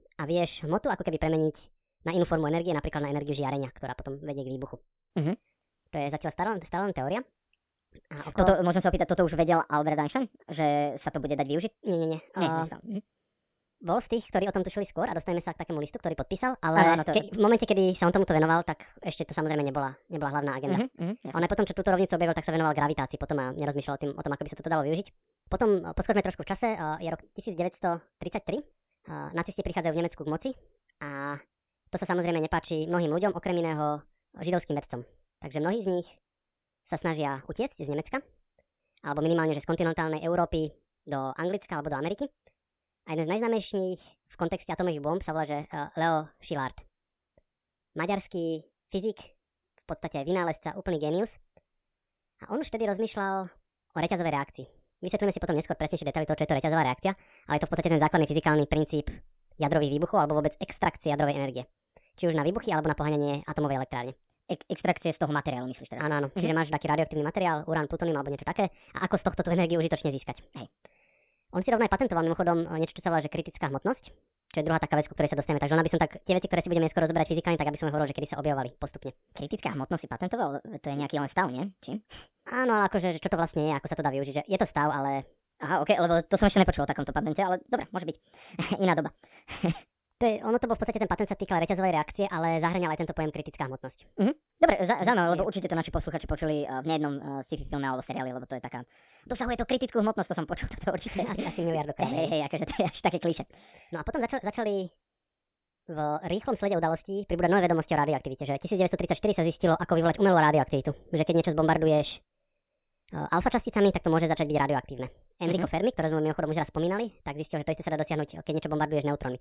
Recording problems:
high frequencies cut off; severe; nothing above 4 kHz
wrong speed and pitch; too fast and too high; 1.5 times normal speed

